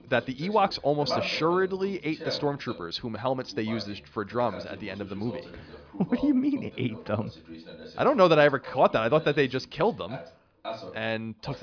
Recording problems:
high frequencies cut off; noticeable; nothing above 5.5 kHz
voice in the background; noticeable; throughout; 15 dB below the speech

